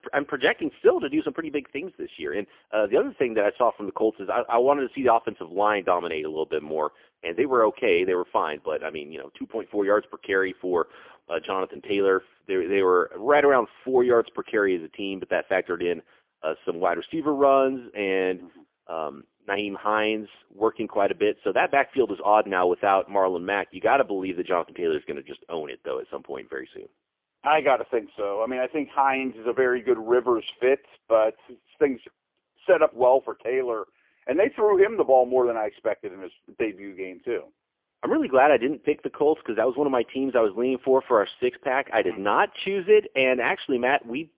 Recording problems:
phone-call audio; poor line; nothing above 3.5 kHz

